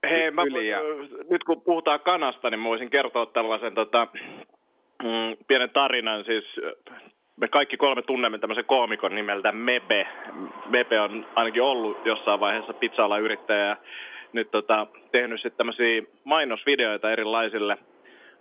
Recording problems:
phone-call audio; nothing above 3.5 kHz
wind in the background; faint; throughout; 20 dB below the speech

